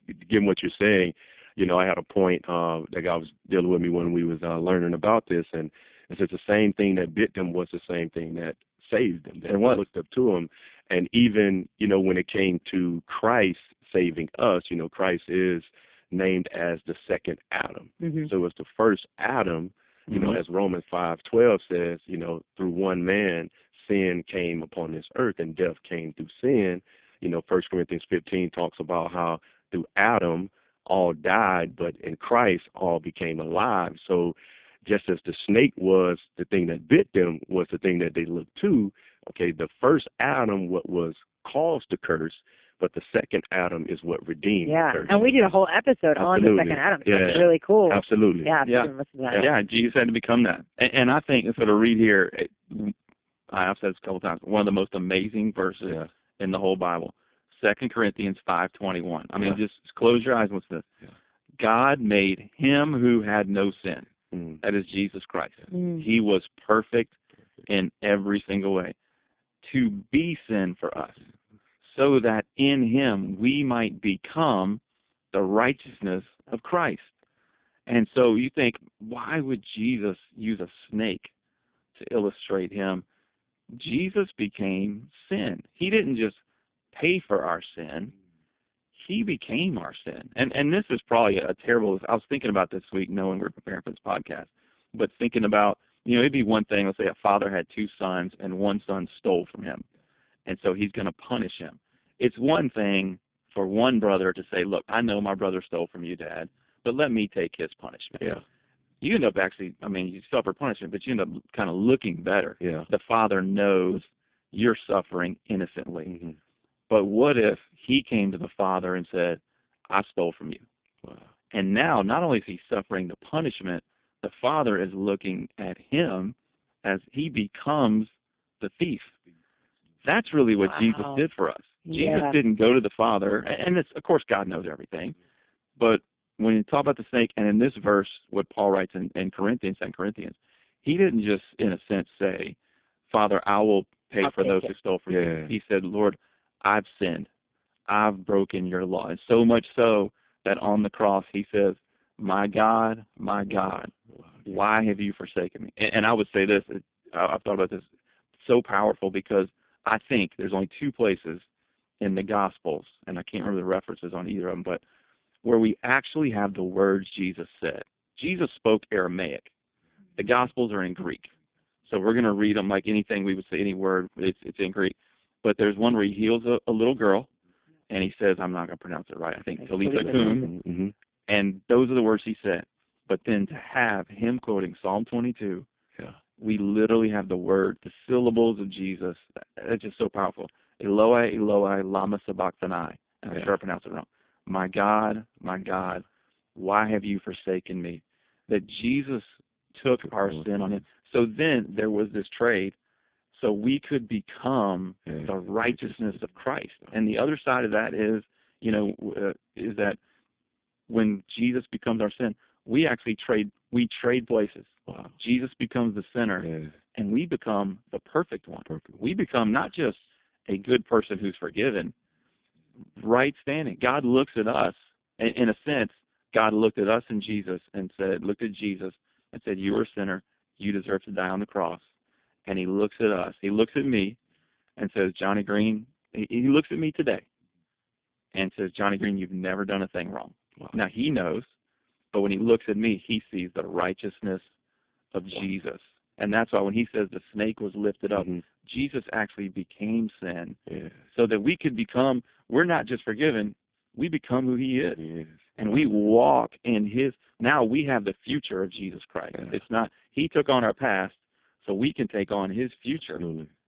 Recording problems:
phone-call audio; poor line

